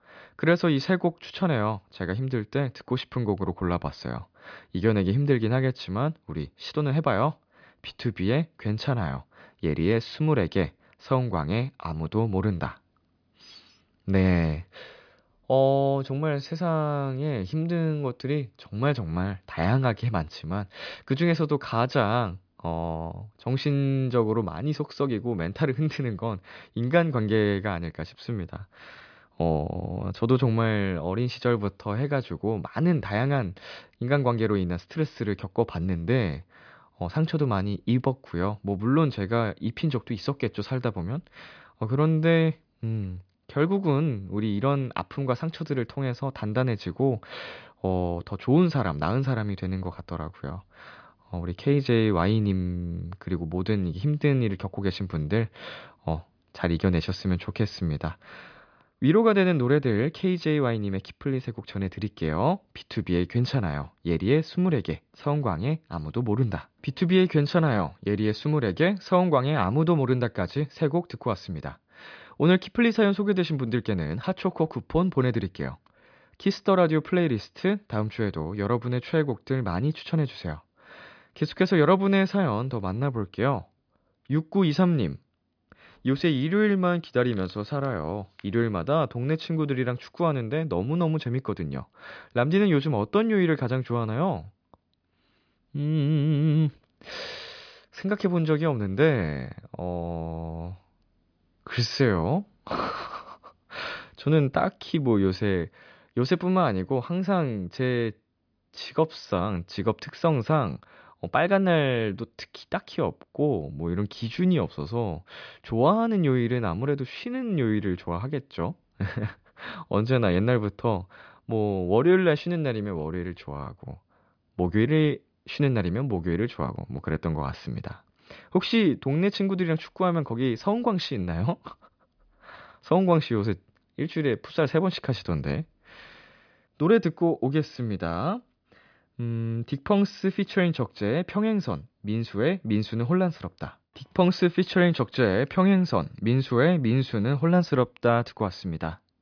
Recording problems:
high frequencies cut off; noticeable; nothing above 5.5 kHz

